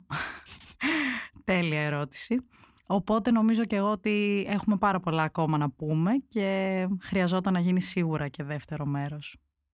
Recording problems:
high frequencies cut off; severe; nothing above 4 kHz

